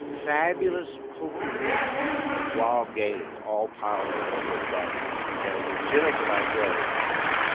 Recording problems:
phone-call audio; nothing above 3.5 kHz
traffic noise; very loud; throughout; 1 dB above the speech

